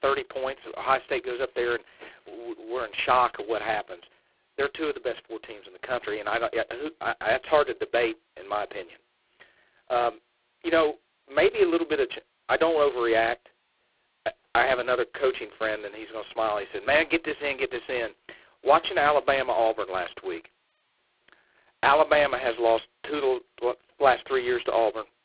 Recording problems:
phone-call audio; poor line; nothing above 4 kHz

